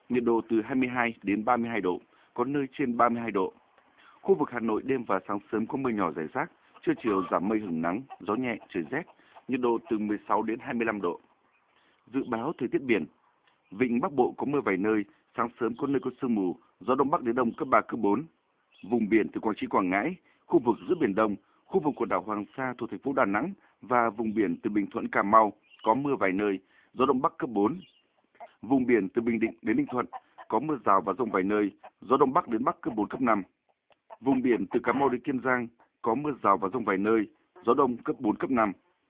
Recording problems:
phone-call audio
animal sounds; faint; throughout; 20 dB below the speech

